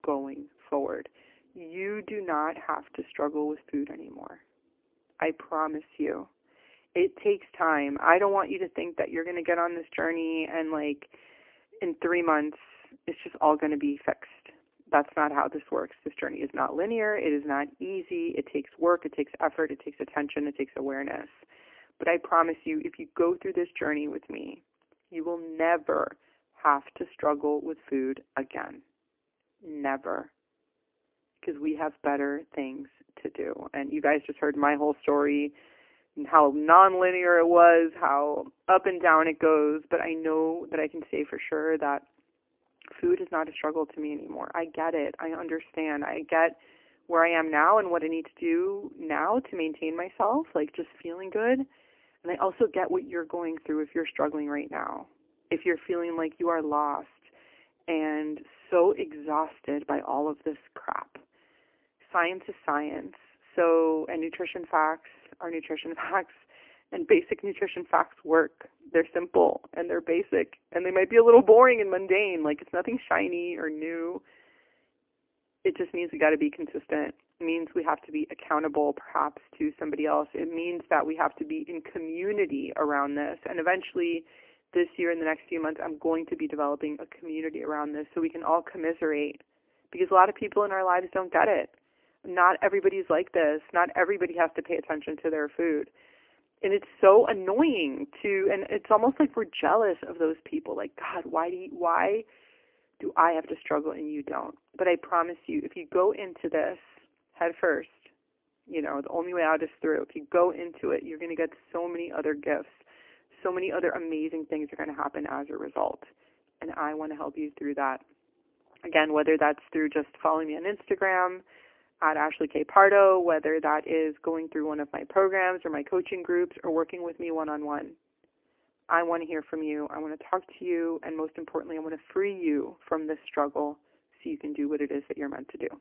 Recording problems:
phone-call audio; poor line; nothing above 3 kHz

